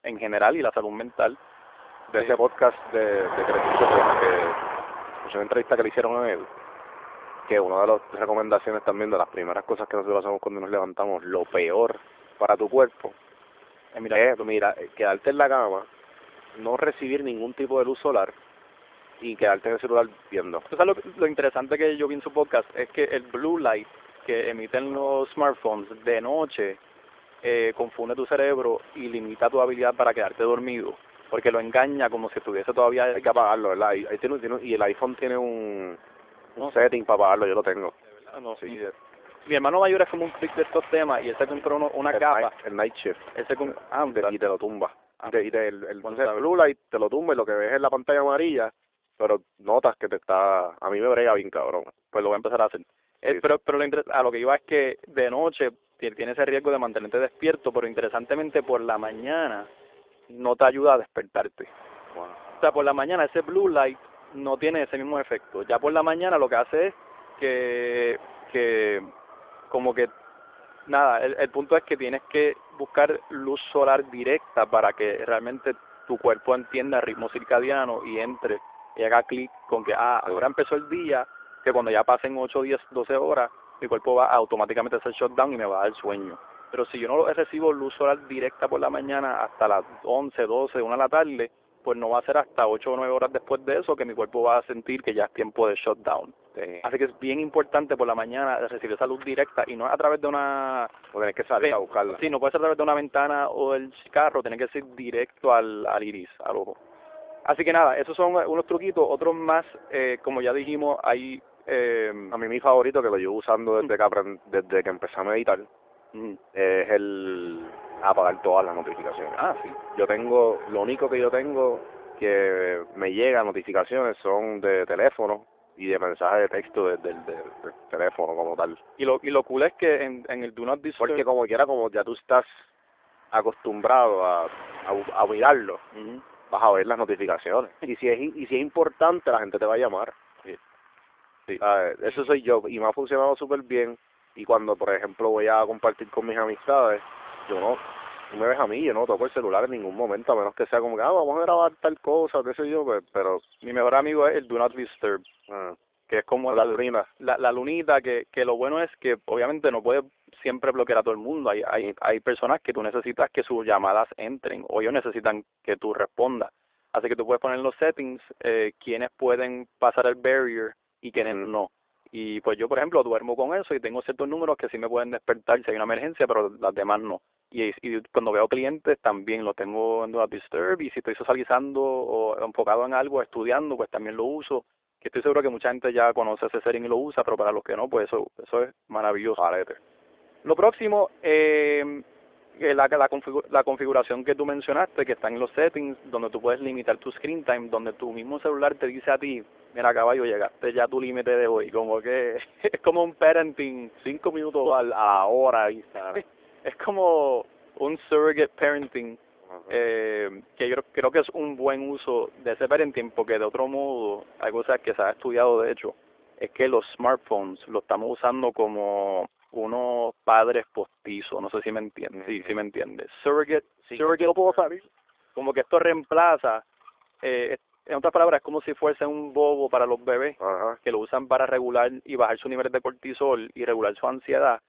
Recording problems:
phone-call audio; nothing above 3.5 kHz
traffic noise; noticeable; throughout; 15 dB below the speech

